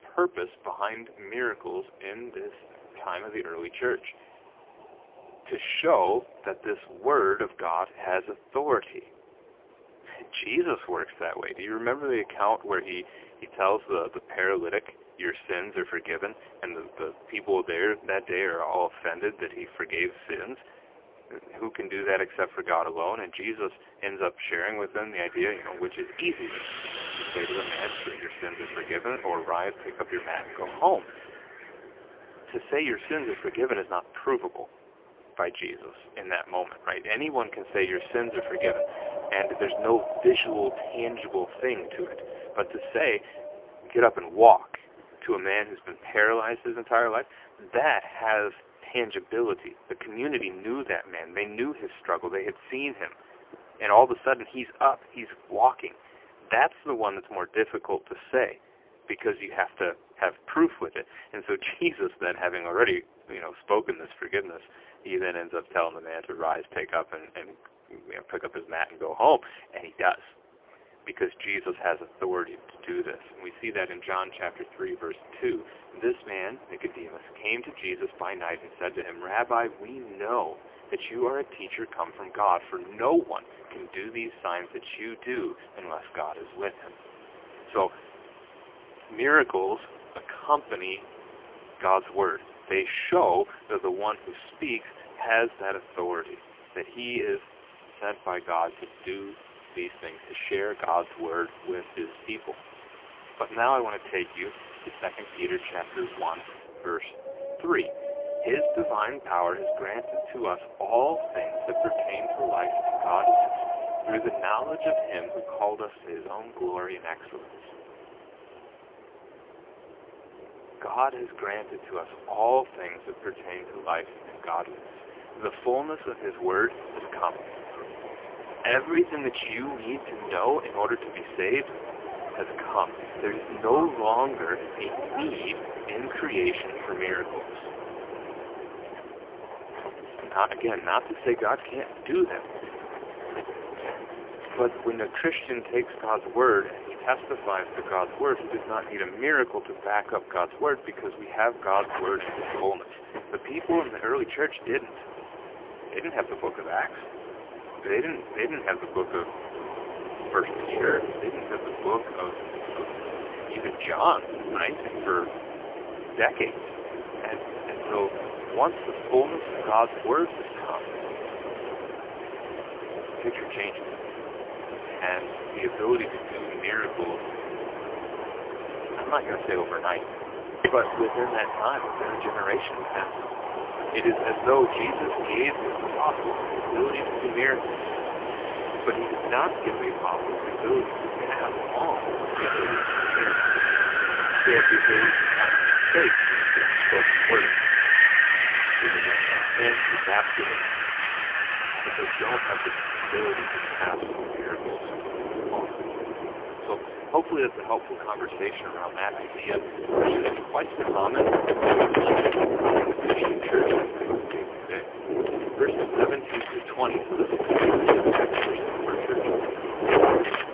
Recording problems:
phone-call audio; poor line; nothing above 3 kHz
wind in the background; very loud; throughout; 1 dB above the speech

